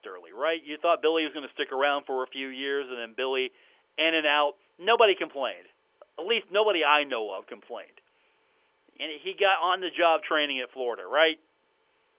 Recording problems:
phone-call audio; nothing above 3.5 kHz

